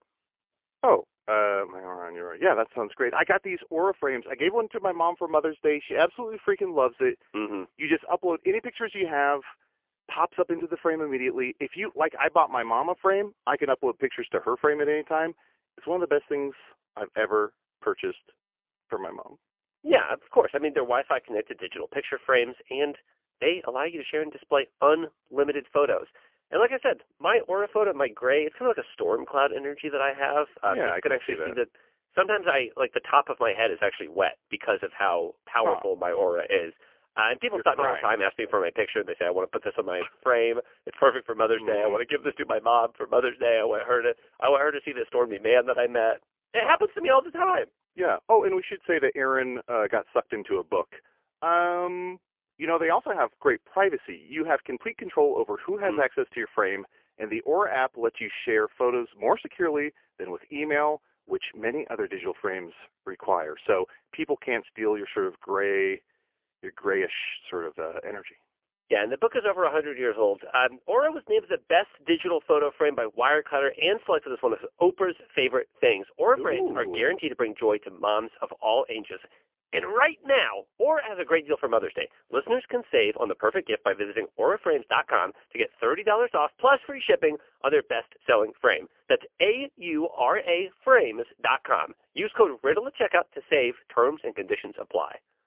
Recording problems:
phone-call audio; poor line; nothing above 3 kHz

